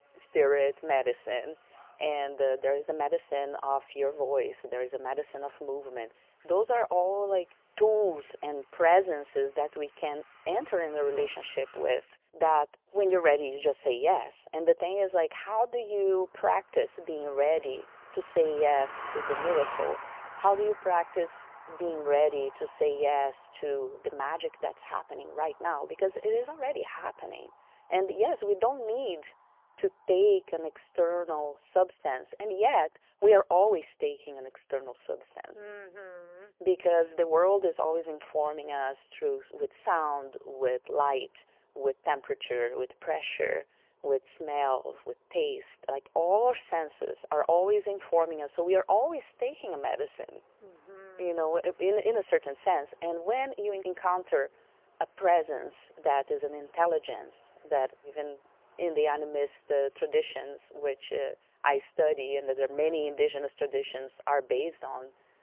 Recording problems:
phone-call audio; poor line; nothing above 3 kHz
traffic noise; noticeable; throughout; 15 dB below the speech

